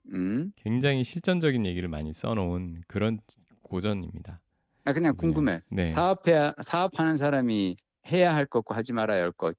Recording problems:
high frequencies cut off; severe; nothing above 4 kHz

